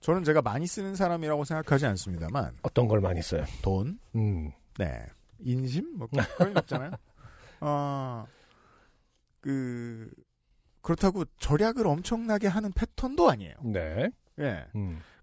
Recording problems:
high frequencies cut off; noticeable; nothing above 8 kHz

